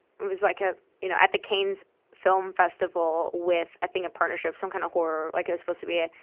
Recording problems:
phone-call audio; nothing above 3 kHz

